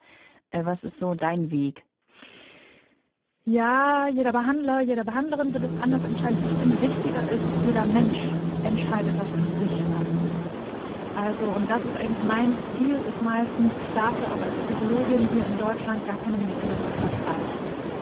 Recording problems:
phone-call audio; poor line
wind in the background; loud; from 6 s on; 3 dB below the speech

